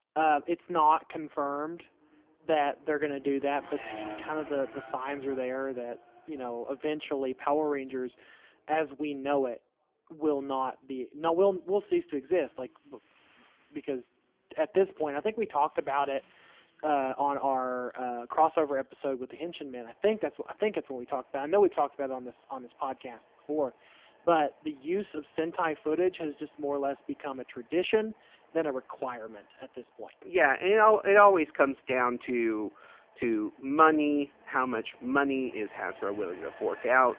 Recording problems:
phone-call audio; poor line
traffic noise; faint; throughout; 25 dB below the speech

